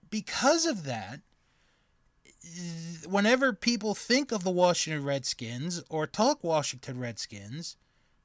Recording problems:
high frequencies cut off; noticeable; nothing above 8 kHz

